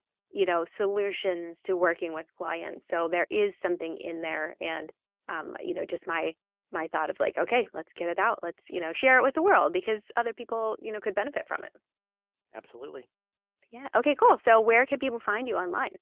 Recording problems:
phone-call audio; nothing above 3 kHz

